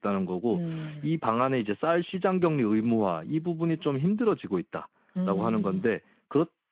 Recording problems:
phone-call audio

